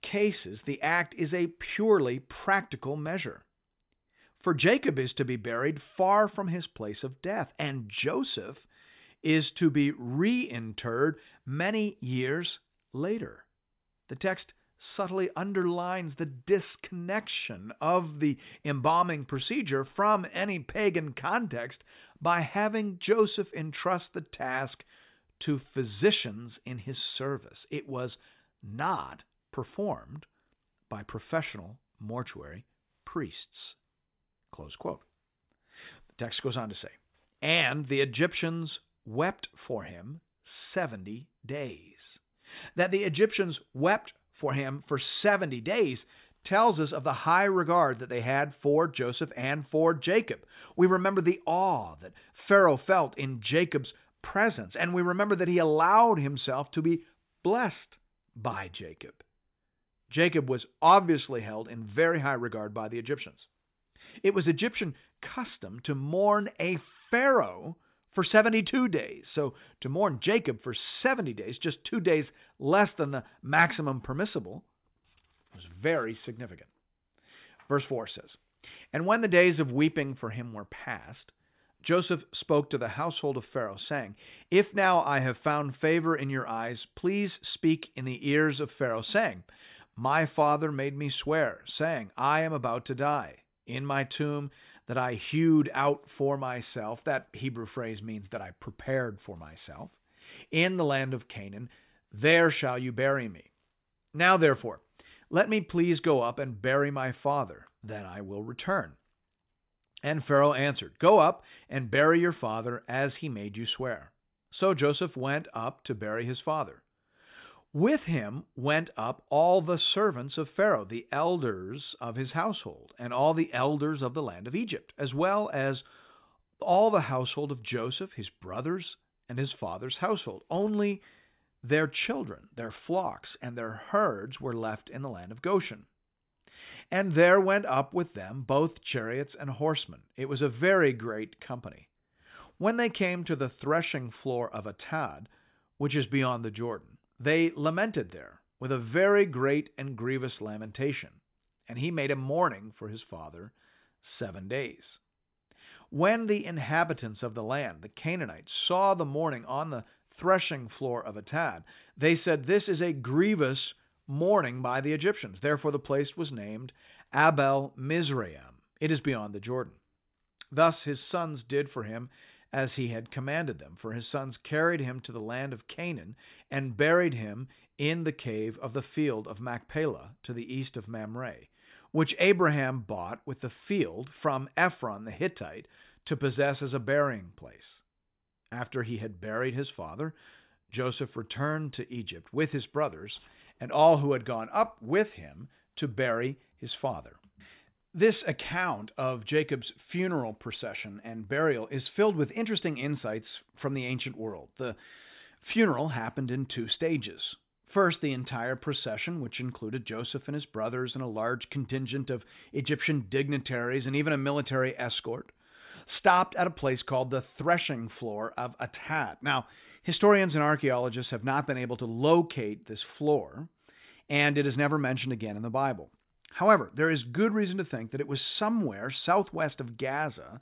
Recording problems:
high frequencies cut off; severe; nothing above 4 kHz

